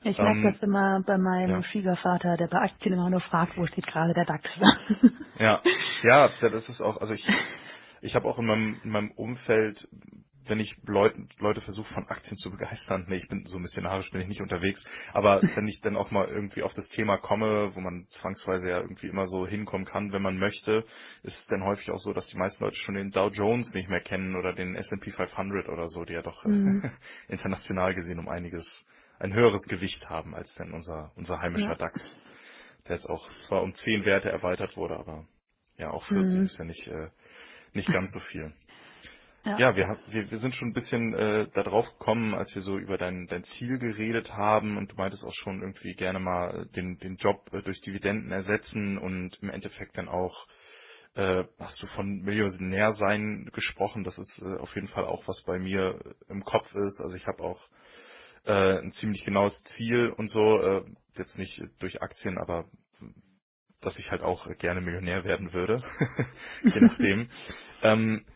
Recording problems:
garbled, watery; badly
high frequencies cut off; severe; nothing above 4 kHz

